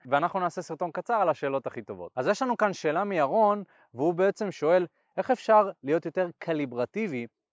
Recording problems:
high frequencies cut off; noticeable; nothing above 8 kHz

